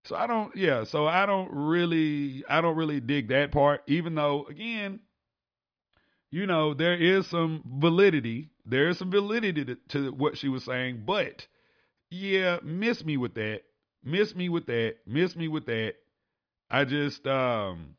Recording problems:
high frequencies cut off; noticeable; nothing above 5.5 kHz

